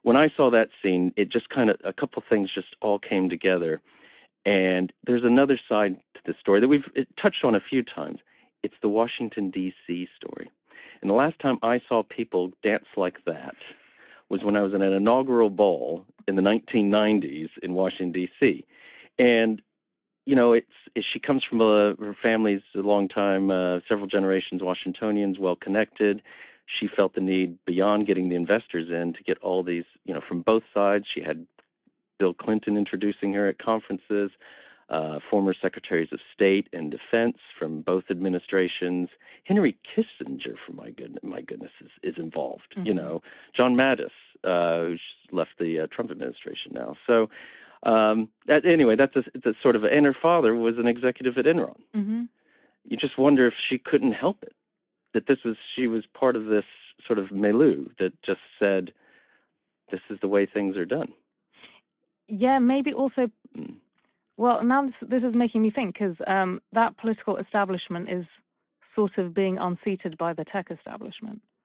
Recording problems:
phone-call audio

